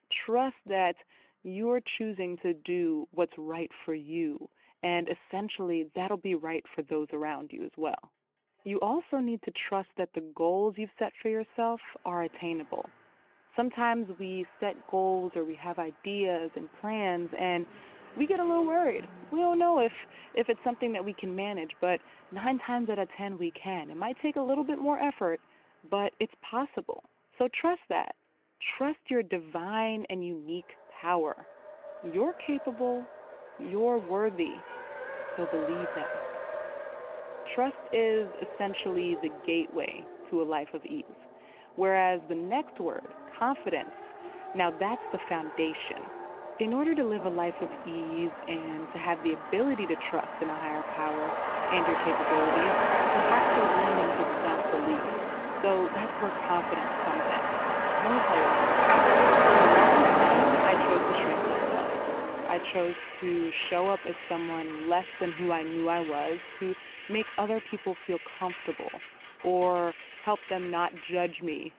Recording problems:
phone-call audio
traffic noise; very loud; throughout; 4 dB above the speech

